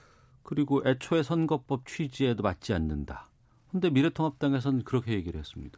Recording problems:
high frequencies cut off; noticeable; nothing above 8 kHz

